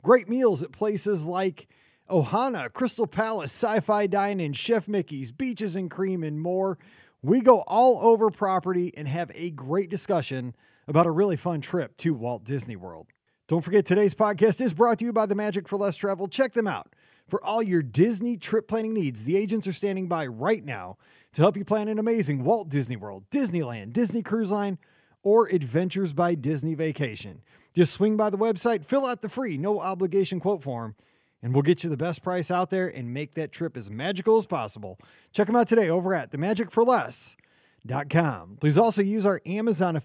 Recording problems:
high frequencies cut off; severe; nothing above 4 kHz

